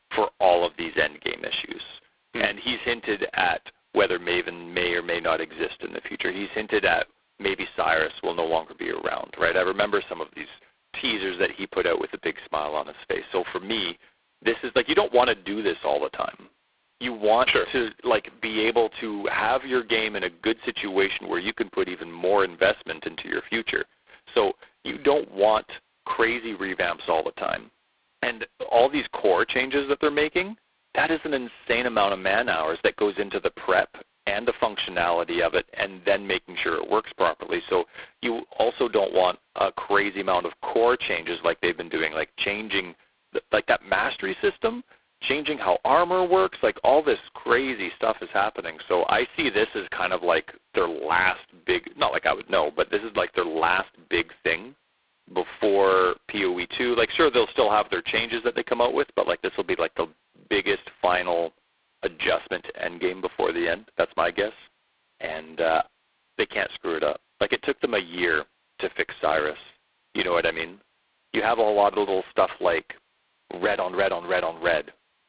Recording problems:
phone-call audio; poor line; nothing above 4 kHz

